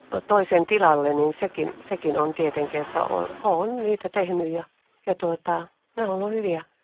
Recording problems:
phone-call audio; poor line
traffic noise; noticeable; throughout; 20 dB below the speech

